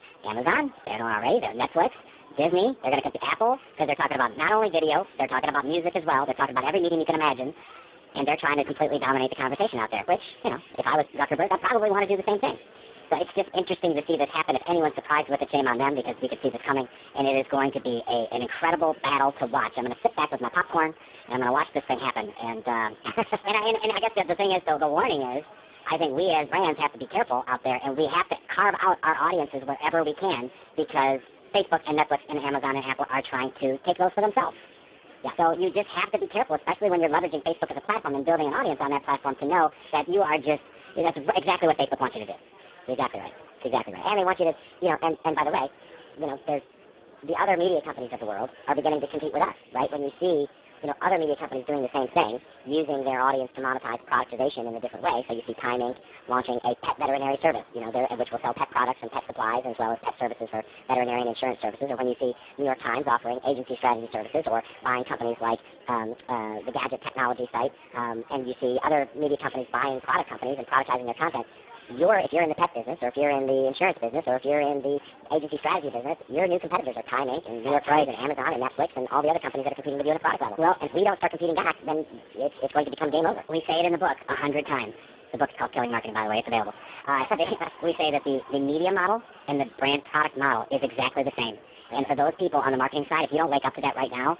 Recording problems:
phone-call audio; poor line
wrong speed and pitch; too fast and too high; 1.5 times normal speed
murmuring crowd; faint; throughout; 25 dB below the speech

